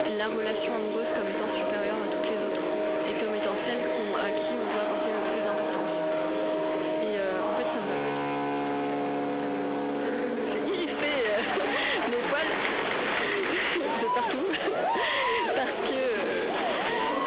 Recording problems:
phone-call audio; poor line; nothing above 3.5 kHz
distortion; slight; 10 dB below the speech
squashed, flat; somewhat
background music; loud; throughout; as loud as the speech
murmuring crowd; loud; throughout; as loud as the speech

